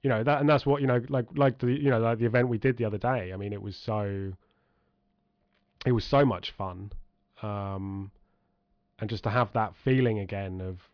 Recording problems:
high frequencies cut off; noticeable; nothing above 5.5 kHz

